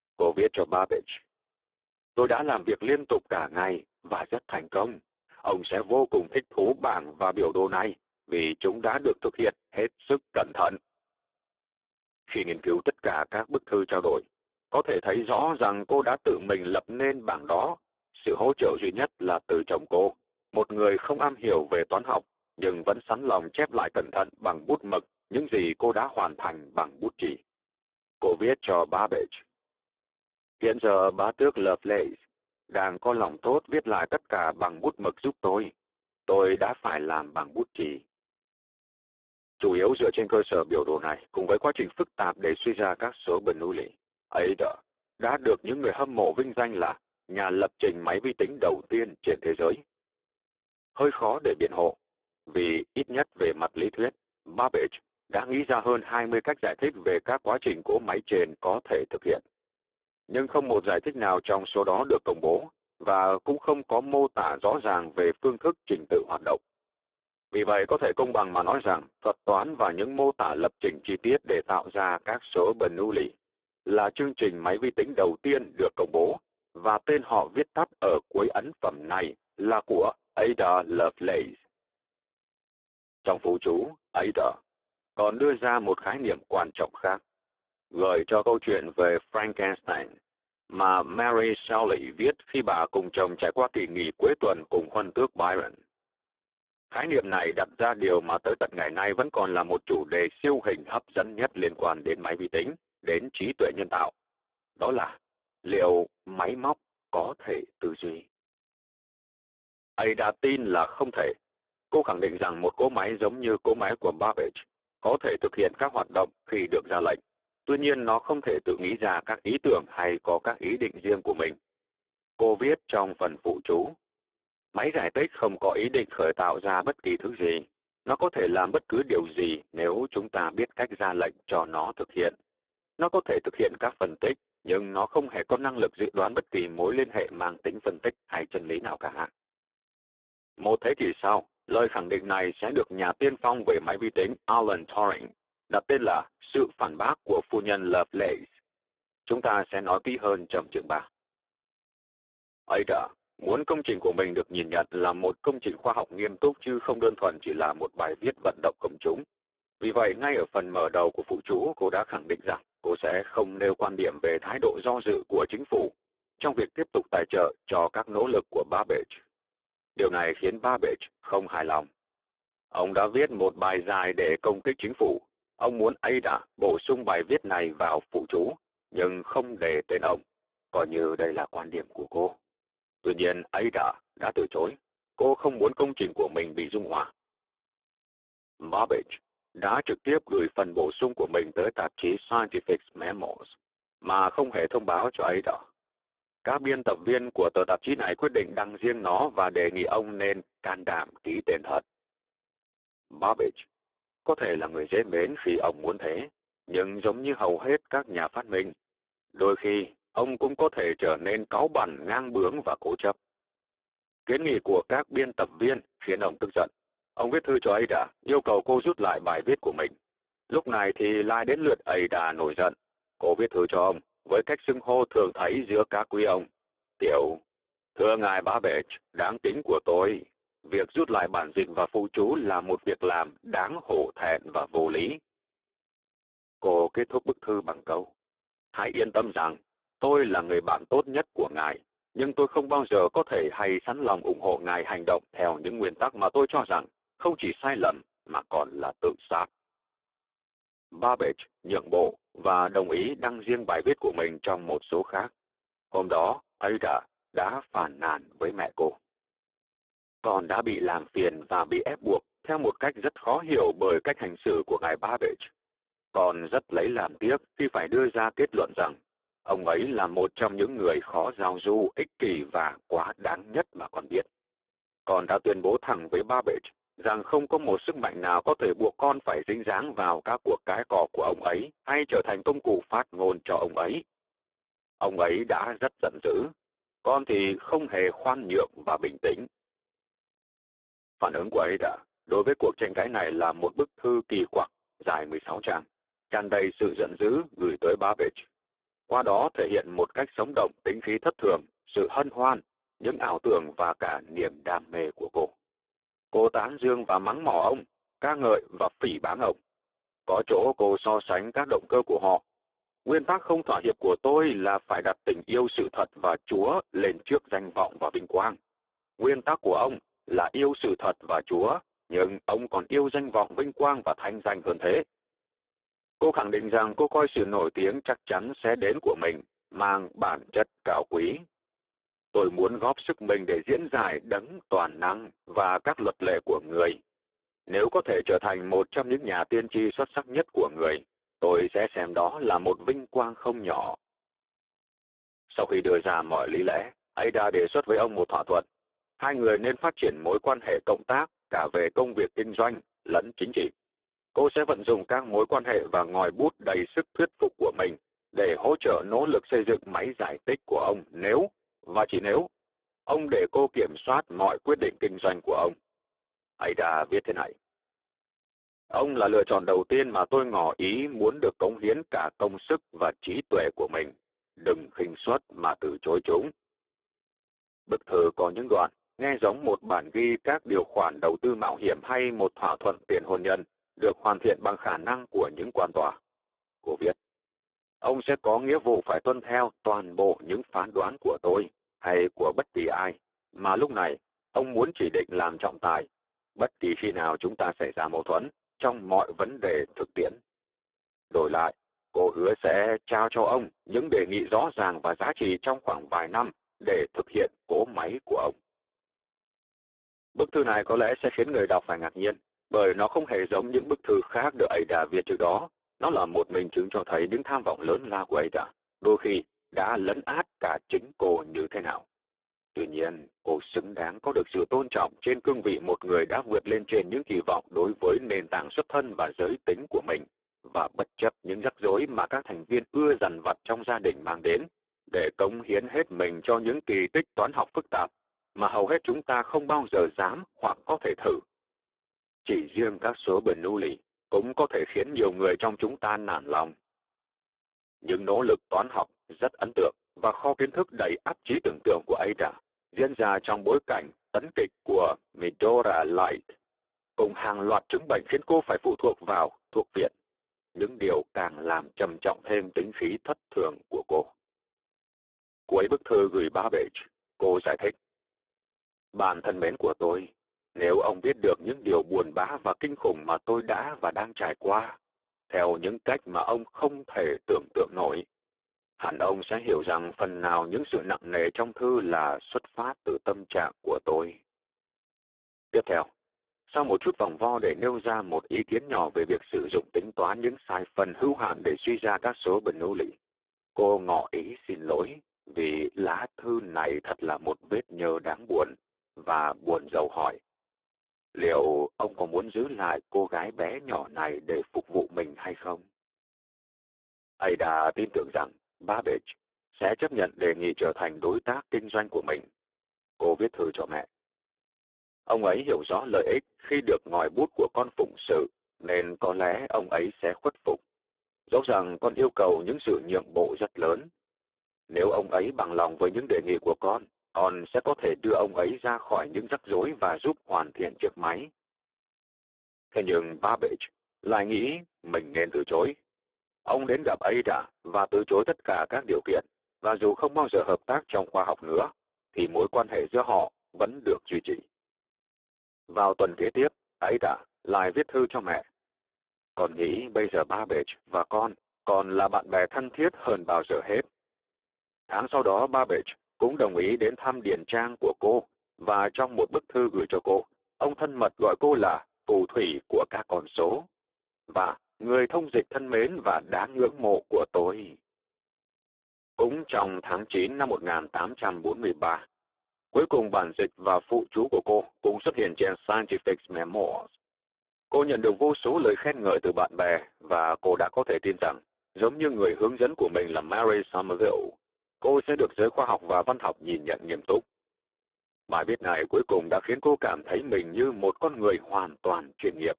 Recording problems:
phone-call audio; poor line

